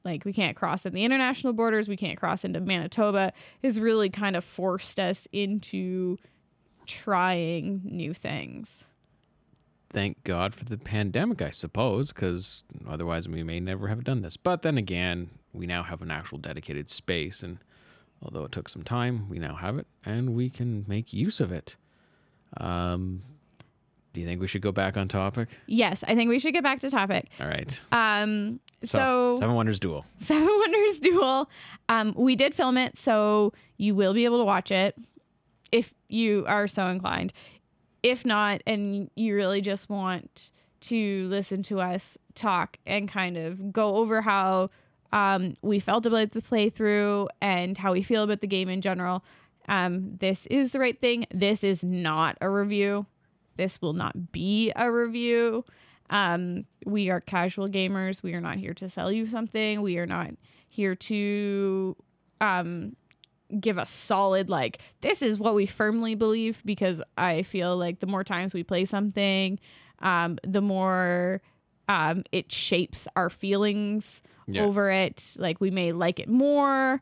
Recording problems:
high frequencies cut off; severe; nothing above 4 kHz

